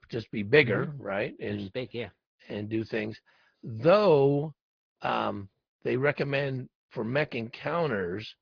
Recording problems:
high frequencies cut off; noticeable; nothing above 5 kHz
garbled, watery; slightly

